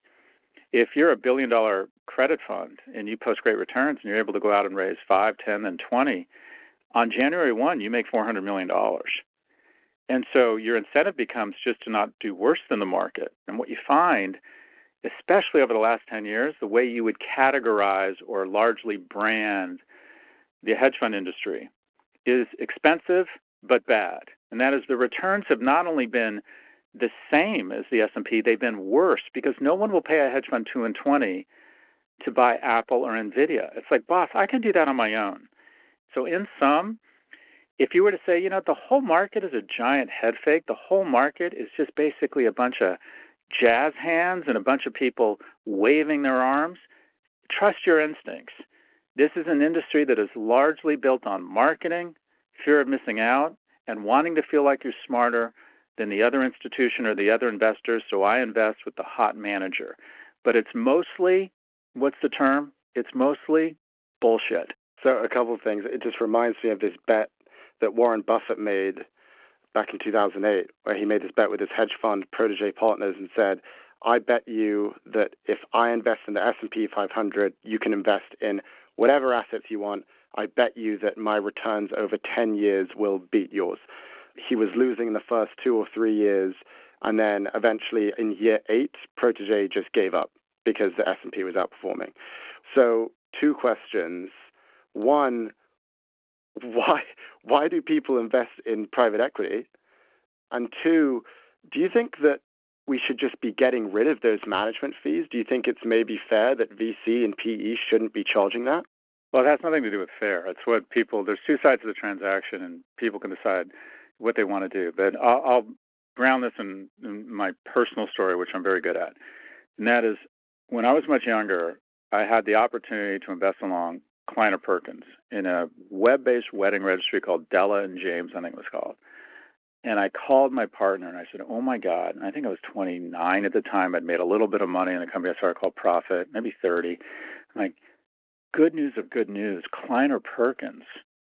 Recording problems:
phone-call audio

